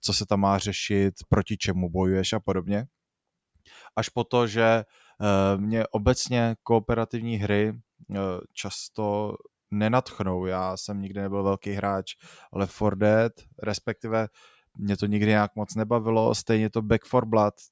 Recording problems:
high frequencies cut off; noticeable; nothing above 8 kHz

